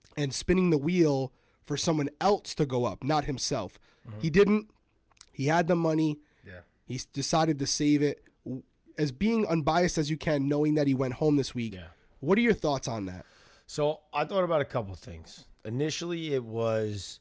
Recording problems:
high frequencies cut off; noticeable; nothing above 8 kHz

